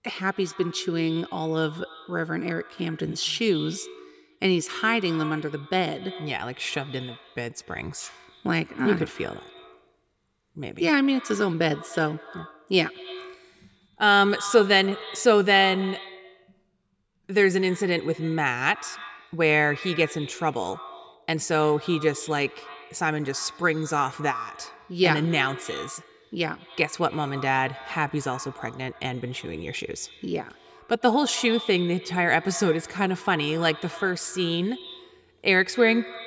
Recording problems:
echo of what is said; noticeable; throughout; 90 ms later, 15 dB below the speech
high frequencies cut off; noticeable; nothing above 8 kHz

